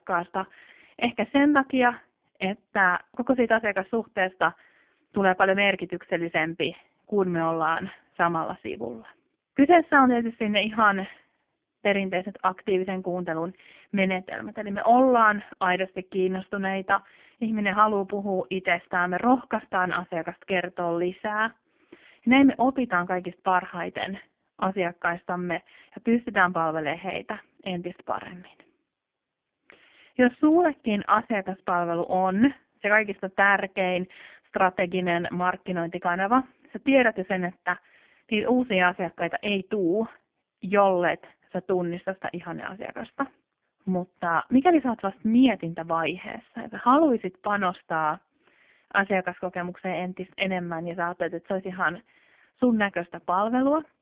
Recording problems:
phone-call audio; poor line; nothing above 3 kHz

